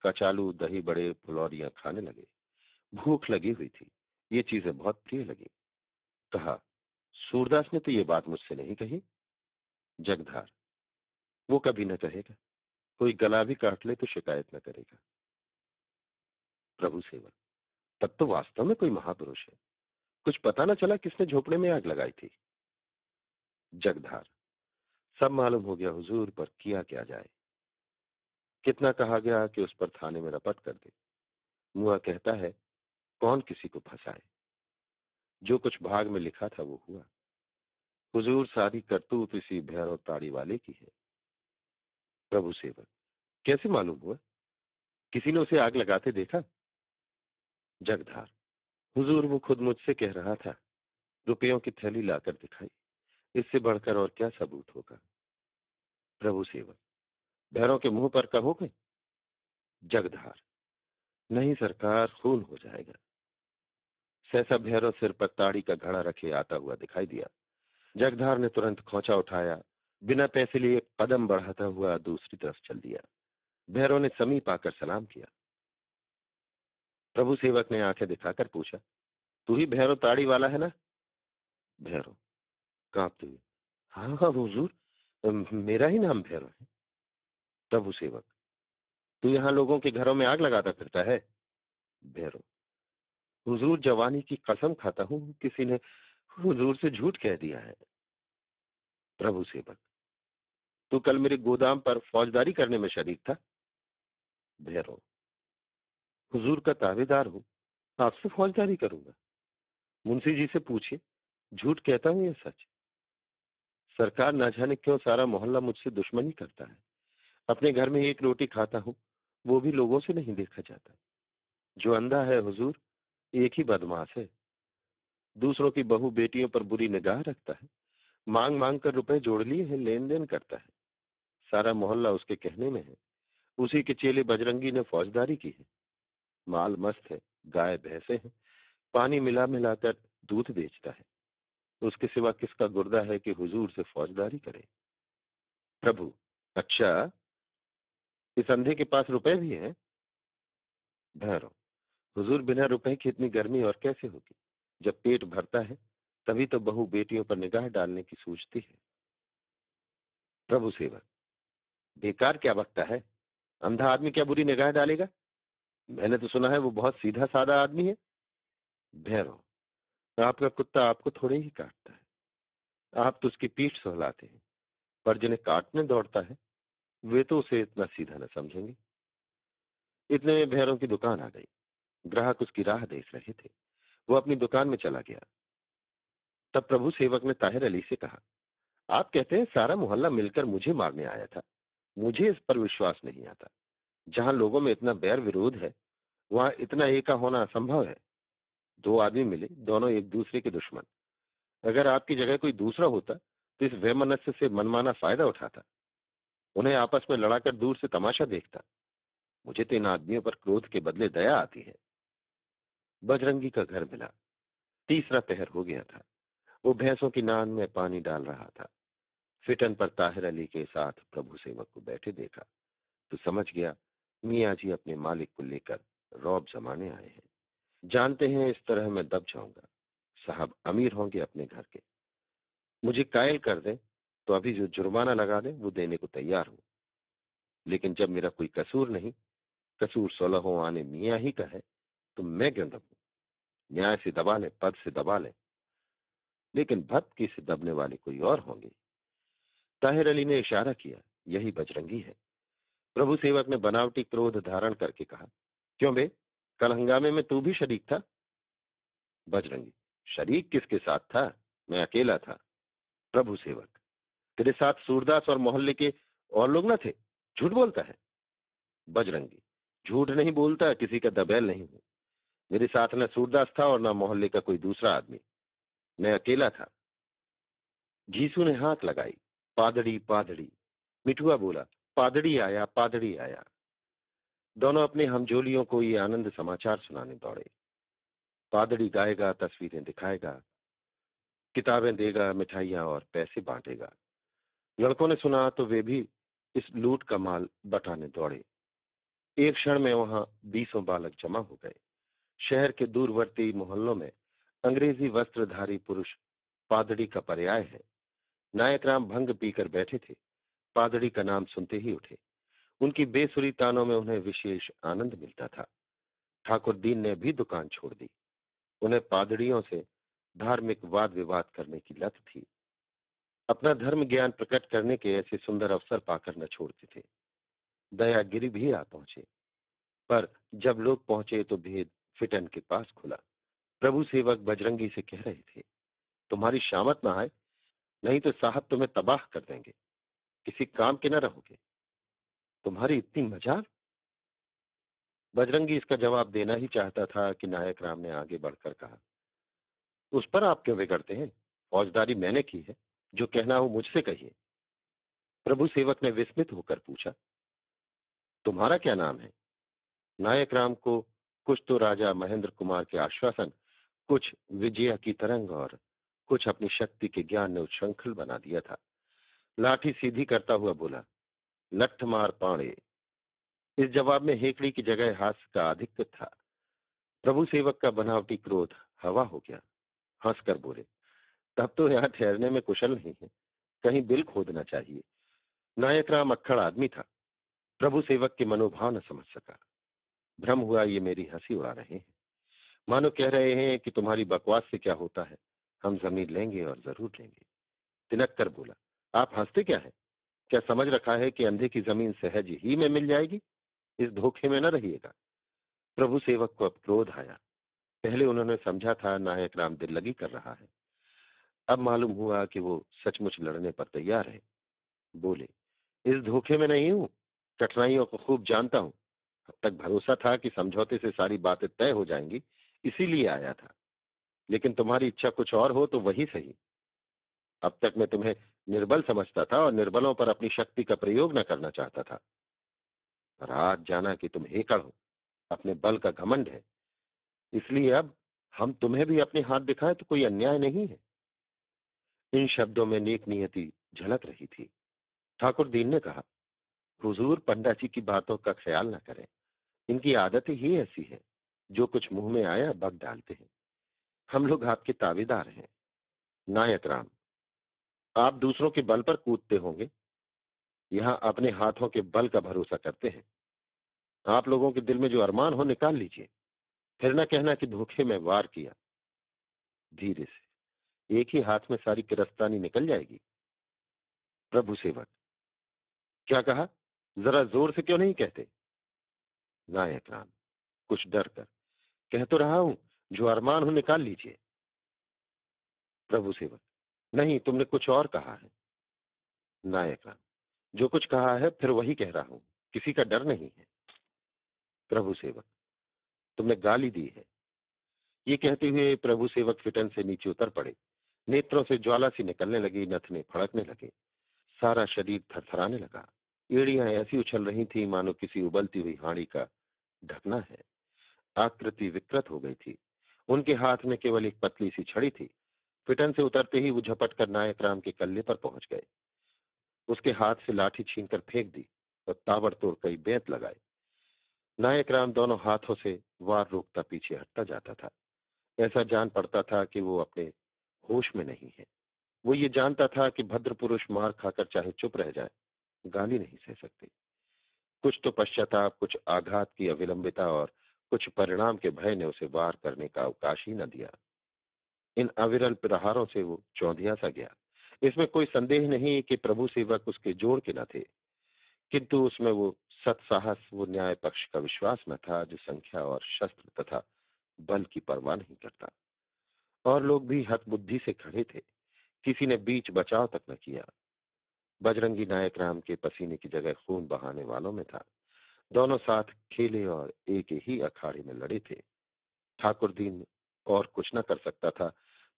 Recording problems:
phone-call audio; poor line
jangling keys; very faint; at 8:14; peak 30 dB below the speech

